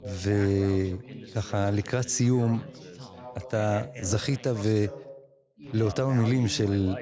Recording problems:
high frequencies cut off; noticeable; nothing above 8 kHz
background chatter; noticeable; throughout; 3 voices, 15 dB below the speech

